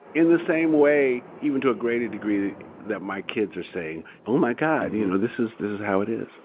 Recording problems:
phone-call audio
rain or running water; faint; throughout; 20 dB below the speech

